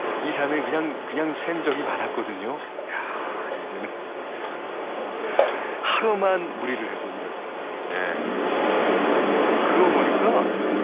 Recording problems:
phone-call audio; nothing above 3.5 kHz
wind in the background; very loud; throughout; 1 dB above the speech

